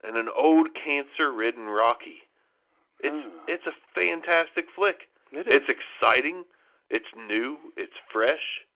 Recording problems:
phone-call audio

